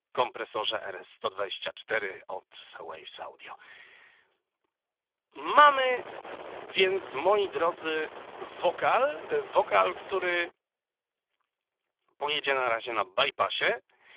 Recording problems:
phone-call audio; poor line; nothing above 3.5 kHz
thin; very; fading below 500 Hz
wind noise on the microphone; occasional gusts; from 5.5 to 10 s; 15 dB below the speech

